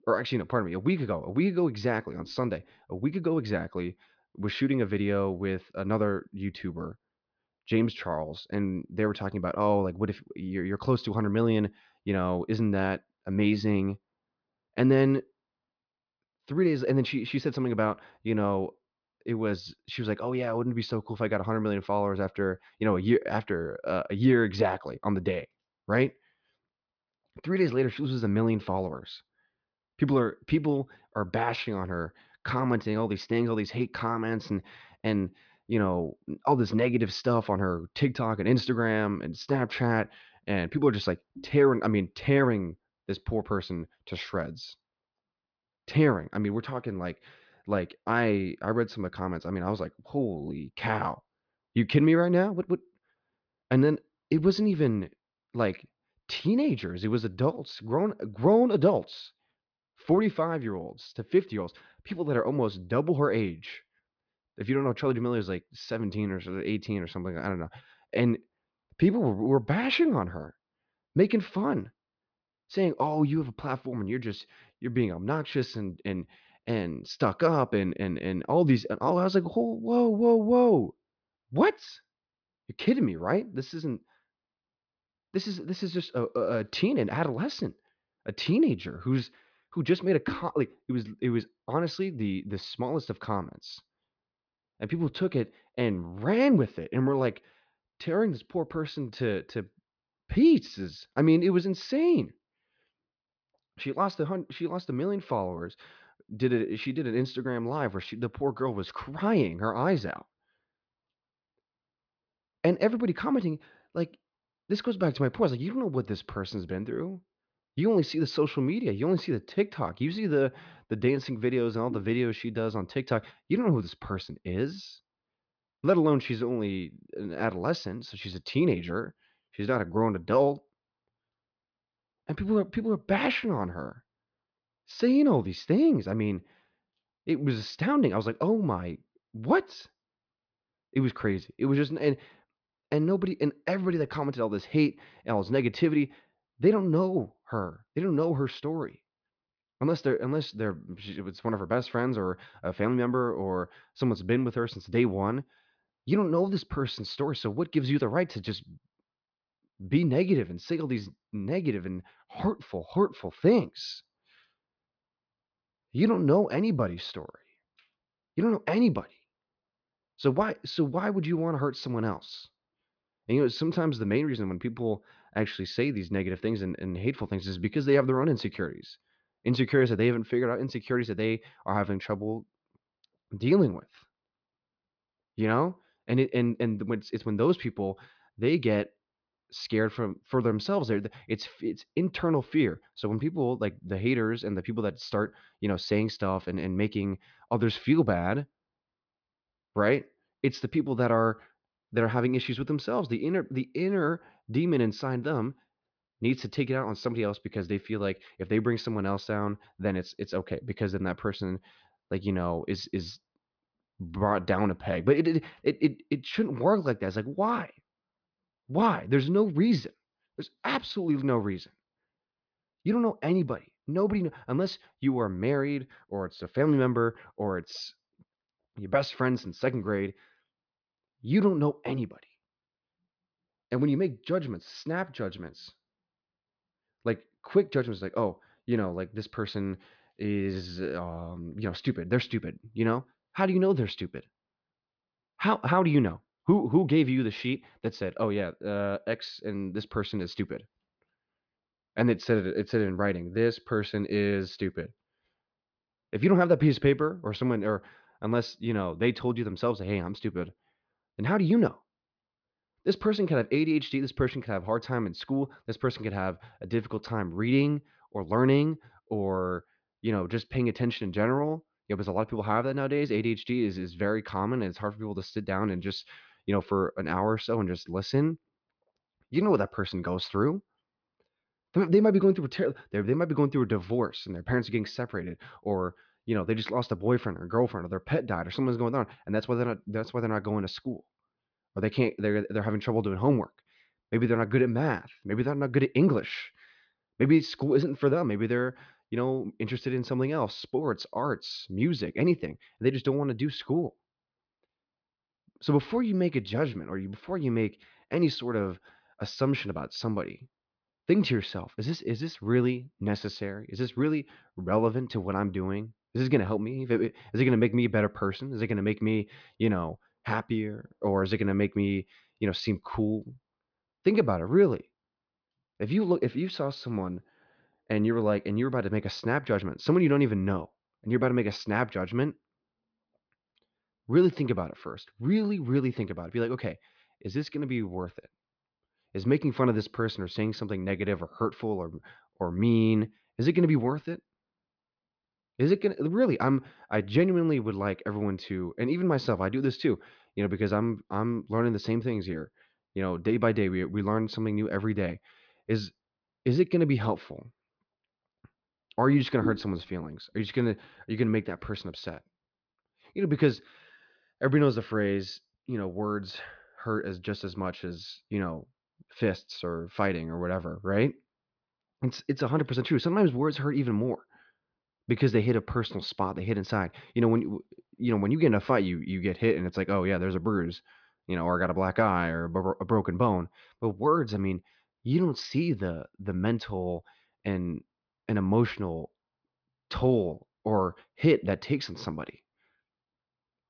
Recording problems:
high frequencies cut off; noticeable; nothing above 5.5 kHz

